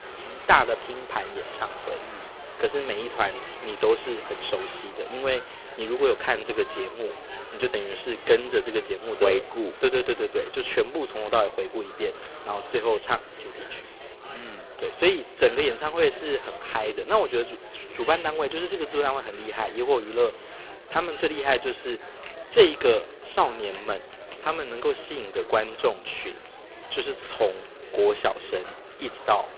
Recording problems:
phone-call audio; poor line; nothing above 4 kHz
murmuring crowd; noticeable; throughout; 15 dB below the speech
household noises; faint; throughout; 25 dB below the speech

